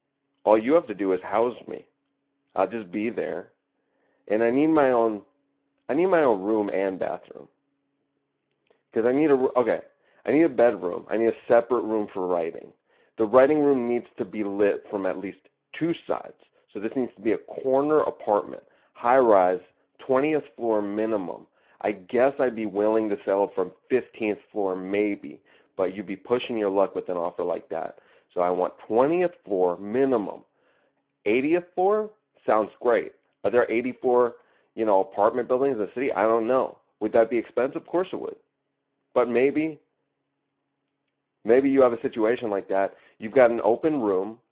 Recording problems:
phone-call audio

